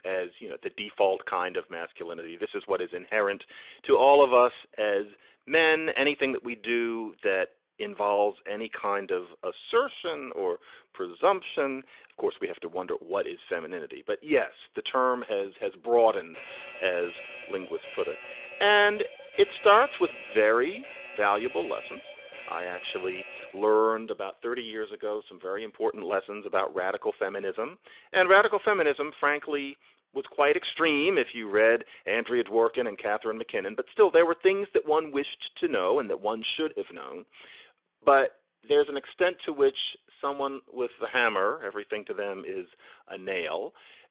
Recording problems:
phone-call audio; nothing above 3.5 kHz
alarm; faint; from 16 to 24 s; peak 15 dB below the speech

